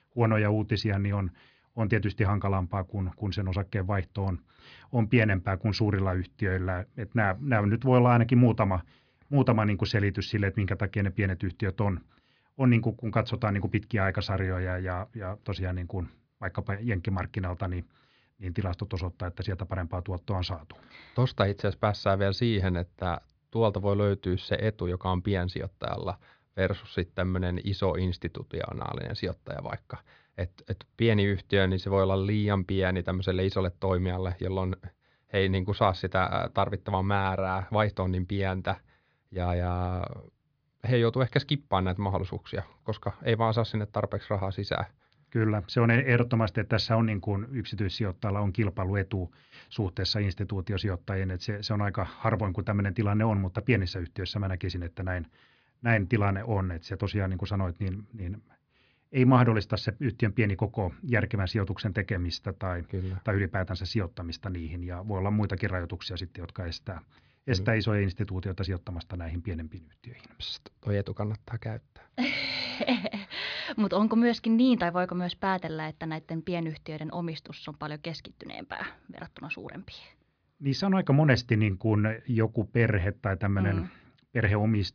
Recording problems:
high frequencies cut off; noticeable; nothing above 5.5 kHz

